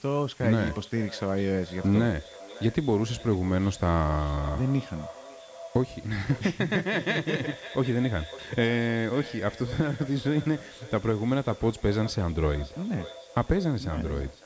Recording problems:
echo of what is said; noticeable; throughout; 550 ms later, 15 dB below the speech
high frequencies cut off; noticeable; nothing above 8 kHz
hiss; faint; throughout; 25 dB below the speech

